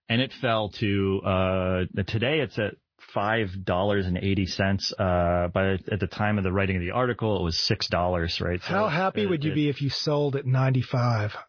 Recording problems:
garbled, watery; slightly; nothing above 5 kHz
high frequencies cut off; slight

